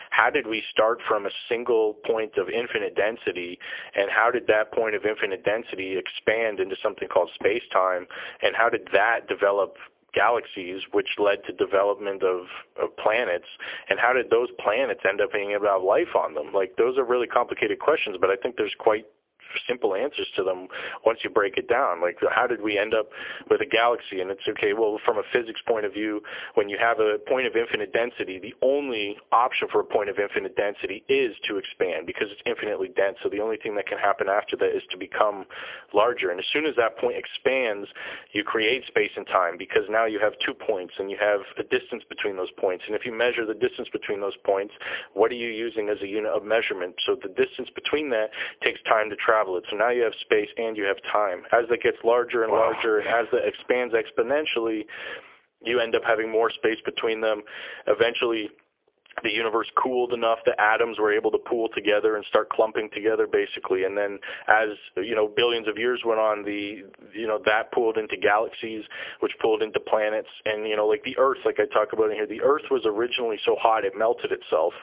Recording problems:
phone-call audio; poor line; nothing above 3.5 kHz
squashed, flat; somewhat

